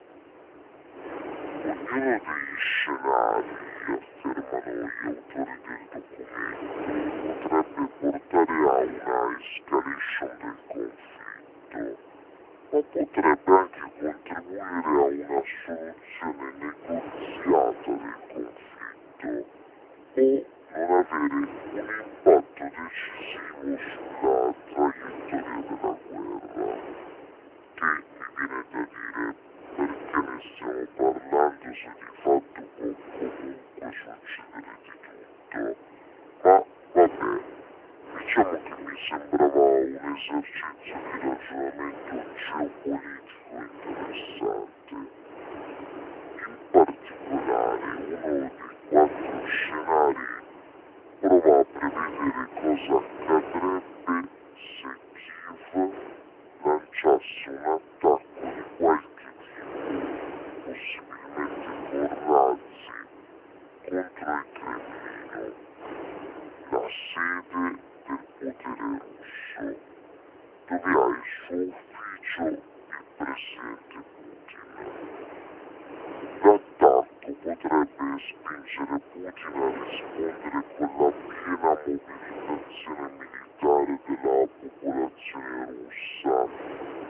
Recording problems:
wrong speed and pitch; too slow and too low; 0.6 times normal speed
phone-call audio; nothing above 3 kHz
wind noise on the microphone; occasional gusts; 15 dB below the speech

